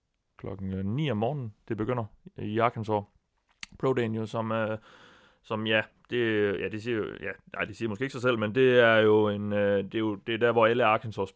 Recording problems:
high frequencies cut off; noticeable; nothing above 8 kHz

